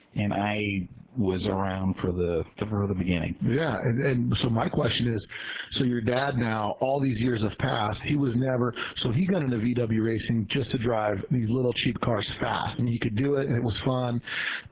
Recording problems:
garbled, watery; badly; nothing above 4 kHz
squashed, flat; heavily
high frequencies cut off; slight

